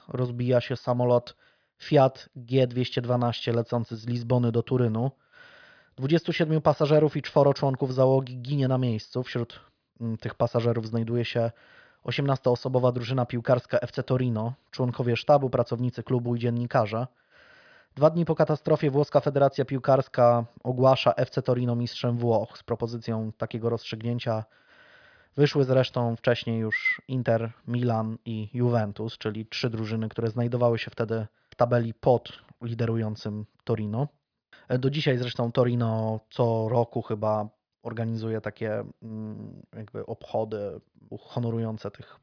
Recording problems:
high frequencies cut off; noticeable; nothing above 5.5 kHz

